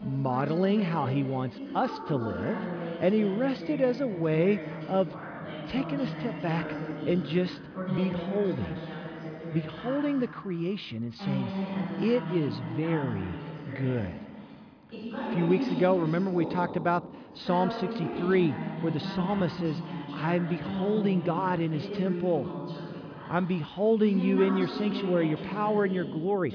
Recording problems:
high frequencies cut off; noticeable; nothing above 5.5 kHz
voice in the background; loud; throughout; 7 dB below the speech

